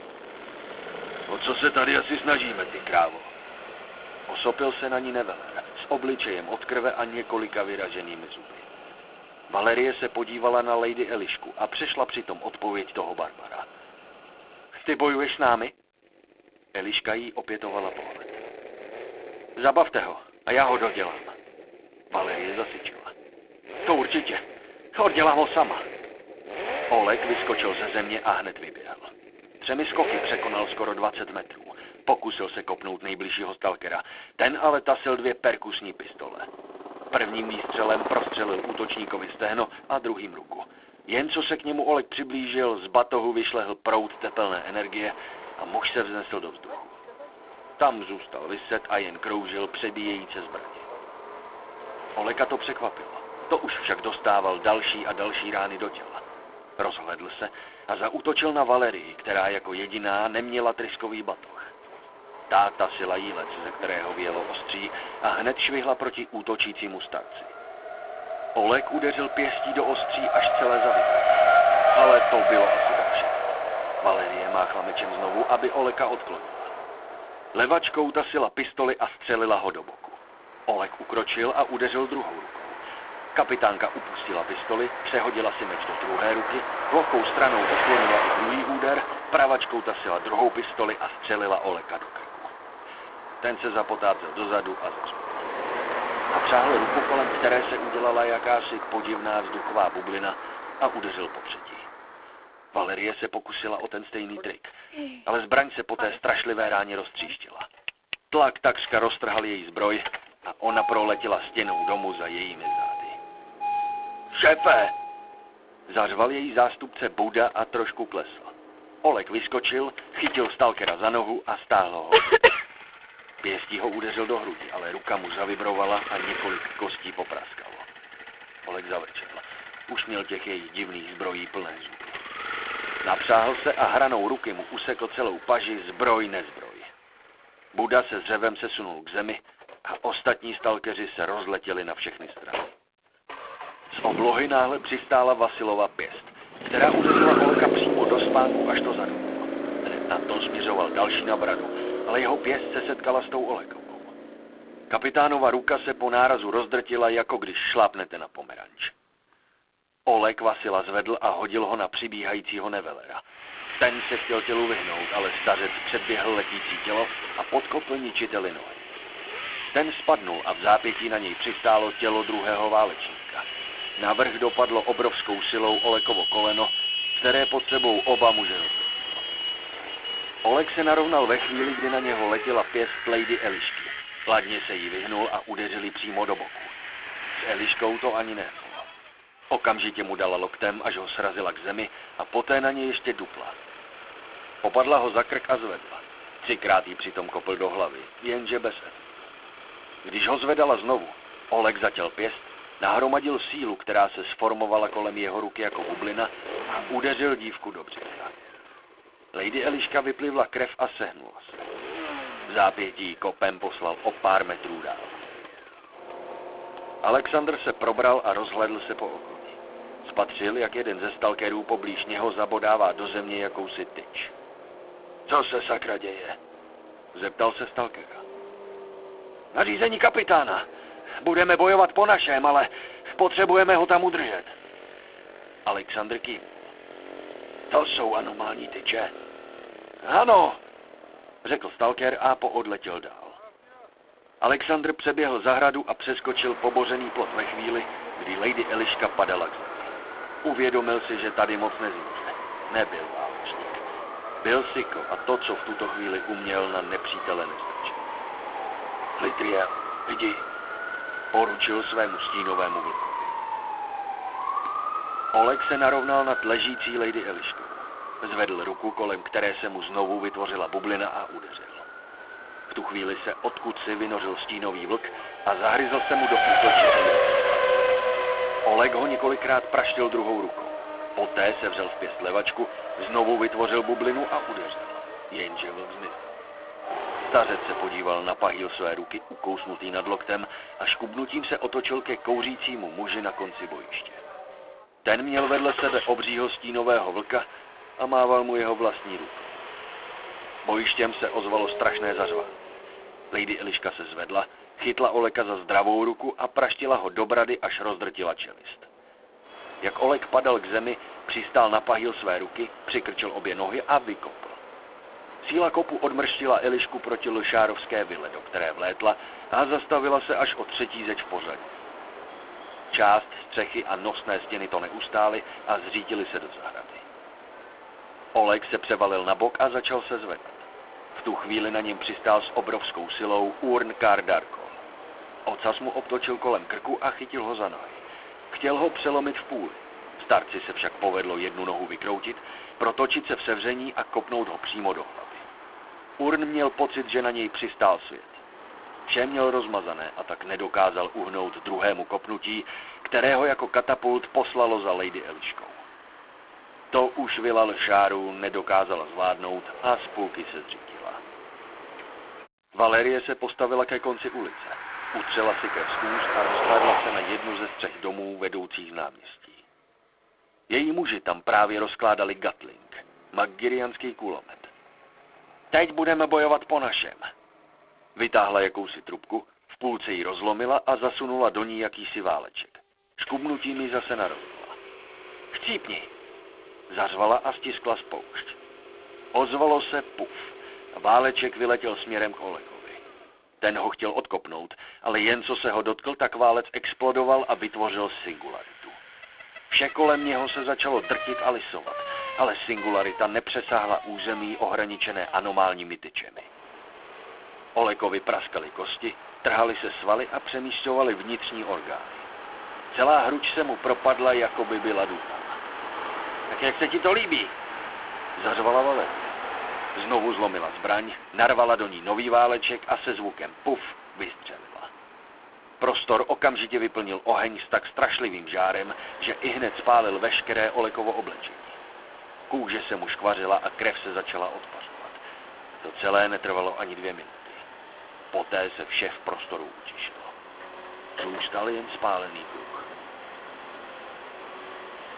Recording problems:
phone-call audio; poor line
traffic noise; loud; throughout; 6 dB below the speech

